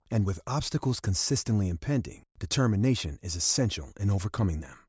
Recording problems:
high frequencies cut off; noticeable; nothing above 8 kHz

